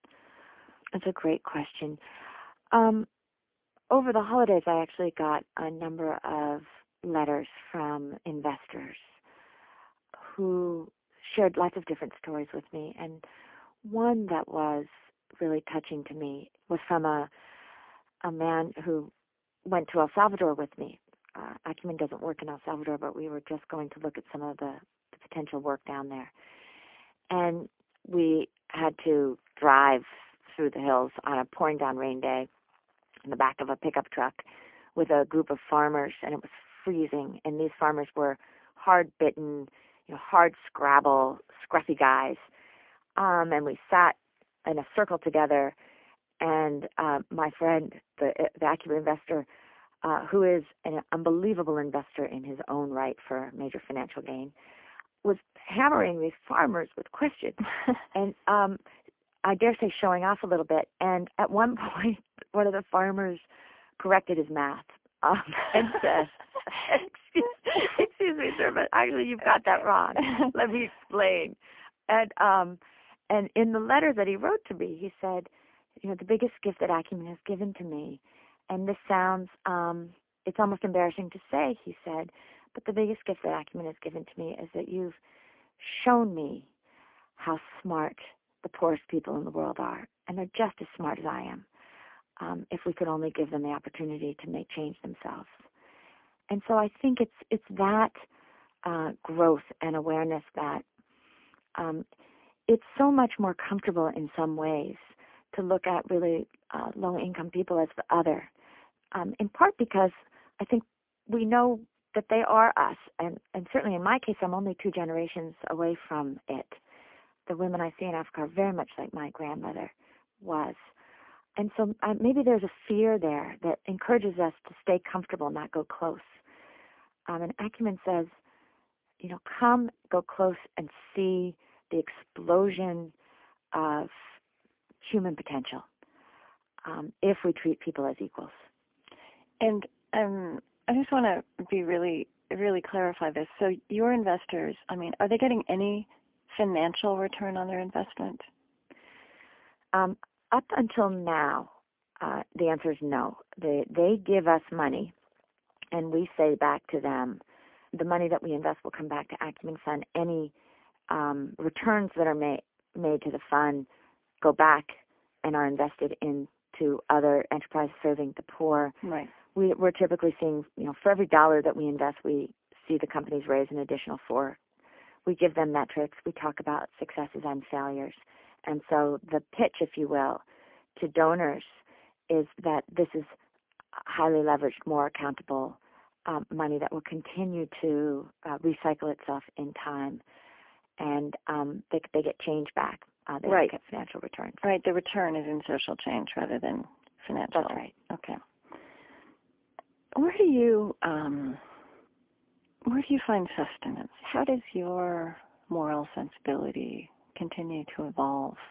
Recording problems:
phone-call audio; poor line; nothing above 3.5 kHz

